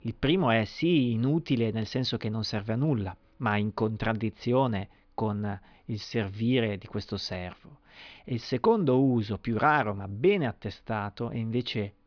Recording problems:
high frequencies cut off; noticeable; nothing above 5.5 kHz

